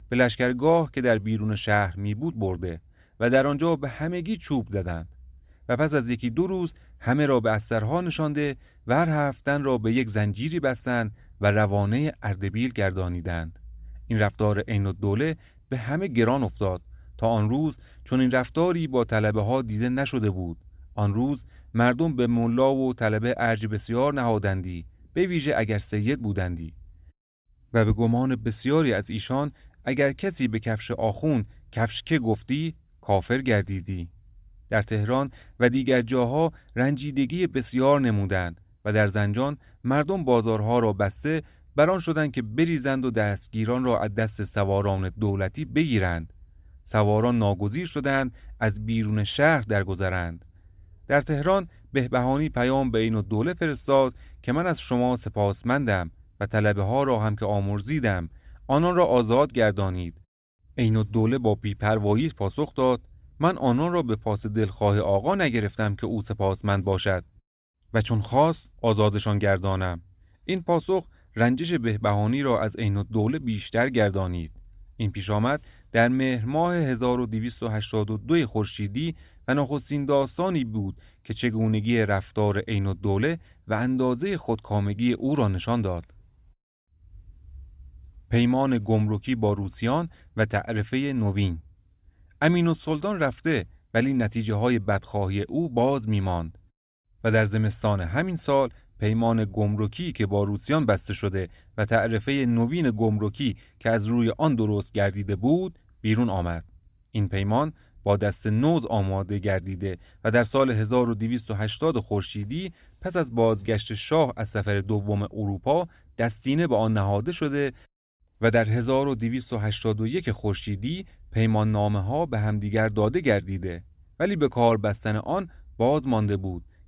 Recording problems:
high frequencies cut off; severe; nothing above 4 kHz

